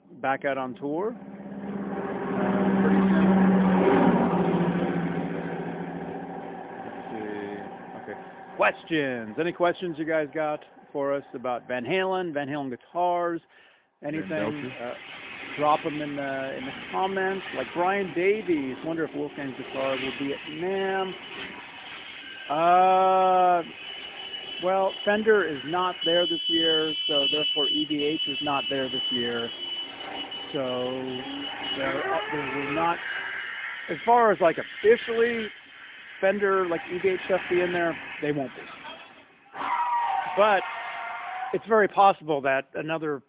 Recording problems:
phone-call audio; poor line; nothing above 3.5 kHz
traffic noise; loud; throughout; 2 dB below the speech

